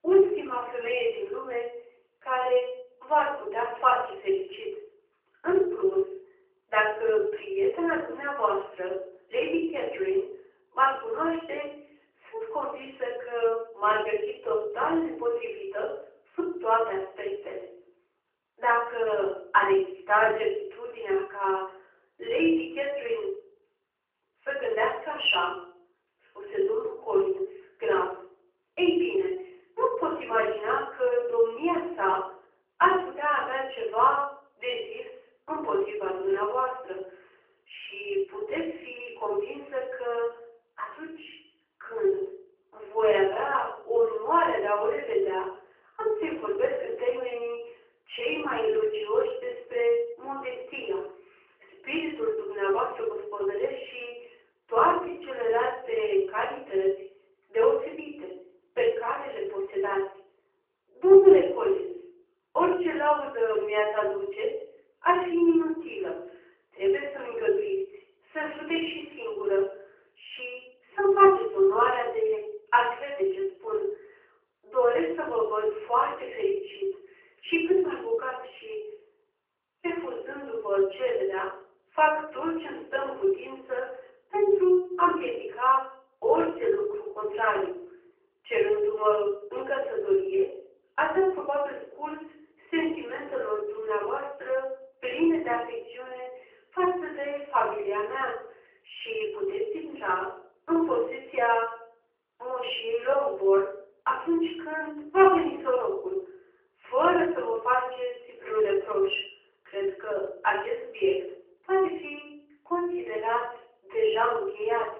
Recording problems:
off-mic speech; far
room echo; noticeable; dies away in 0.5 s
phone-call audio; nothing above 3 kHz

